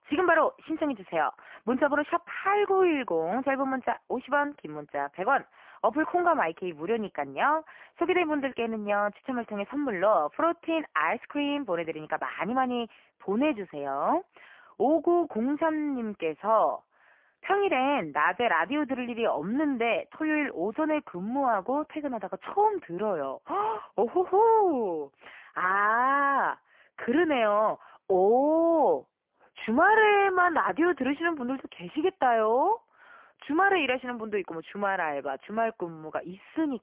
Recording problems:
phone-call audio; poor line; nothing above 3 kHz

